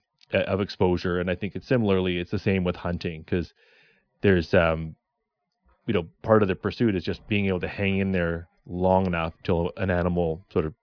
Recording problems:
high frequencies cut off; noticeable; nothing above 5.5 kHz

